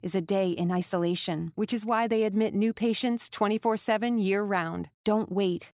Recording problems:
high frequencies cut off; severe; nothing above 4 kHz

